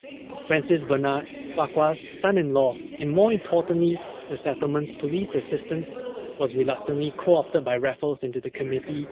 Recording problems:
phone-call audio; poor line
voice in the background; noticeable; throughout; 15 dB below the speech

